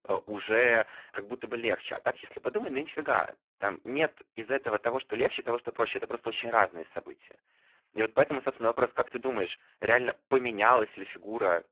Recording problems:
phone-call audio; poor line

